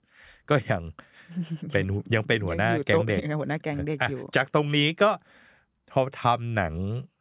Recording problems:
high frequencies cut off; severe; nothing above 4 kHz

